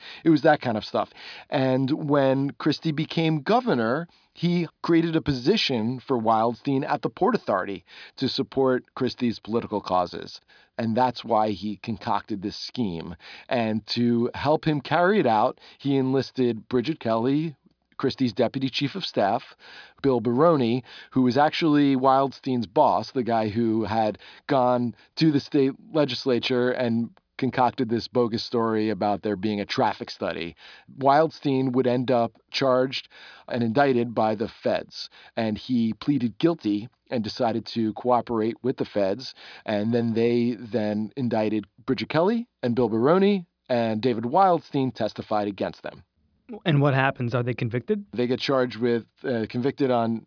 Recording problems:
high frequencies cut off; noticeable; nothing above 5.5 kHz

